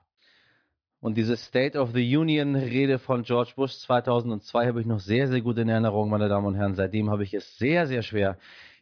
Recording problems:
high frequencies cut off; noticeable; nothing above 5.5 kHz

